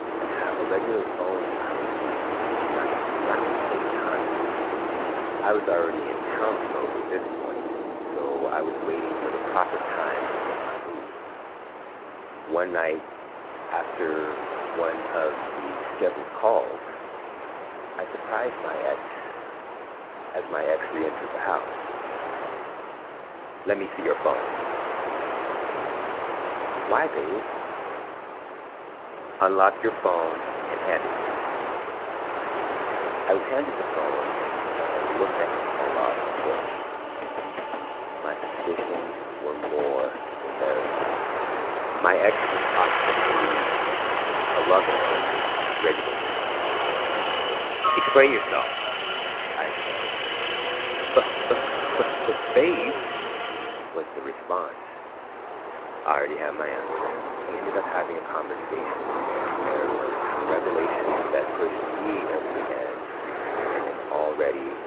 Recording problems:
phone-call audio; nothing above 3.5 kHz
train or aircraft noise; loud; throughout; 1 dB below the speech

